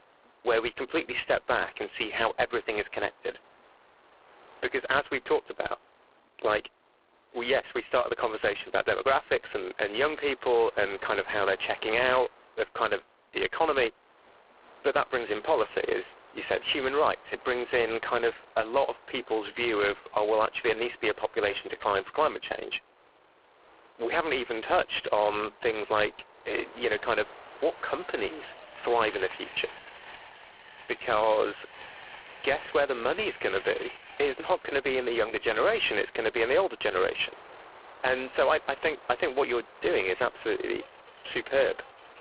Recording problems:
phone-call audio; poor line; nothing above 4 kHz
train or aircraft noise; faint; throughout; 20 dB below the speech

